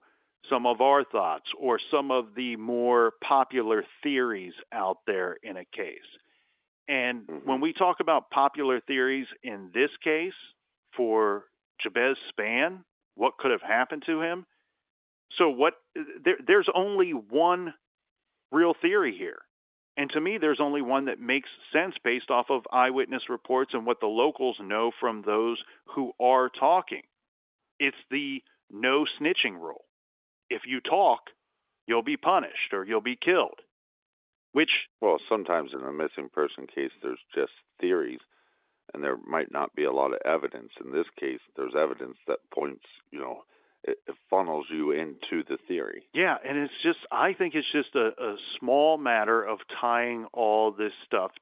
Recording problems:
phone-call audio; nothing above 3.5 kHz

